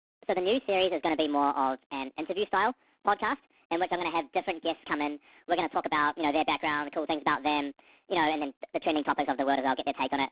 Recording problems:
phone-call audio; poor line; nothing above 3.5 kHz
wrong speed and pitch; too fast and too high; 1.5 times normal speed

